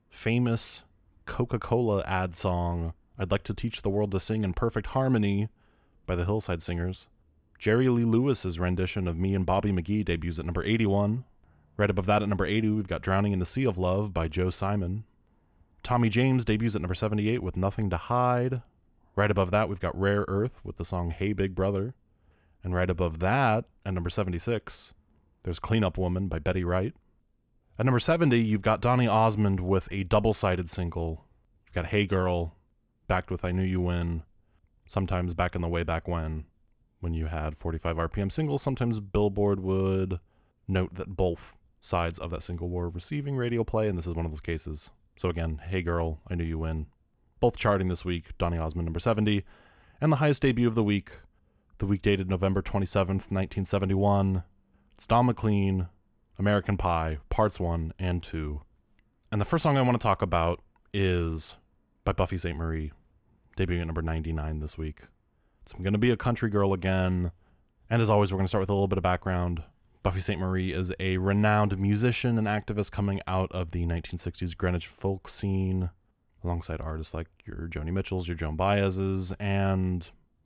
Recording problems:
high frequencies cut off; severe; nothing above 4 kHz

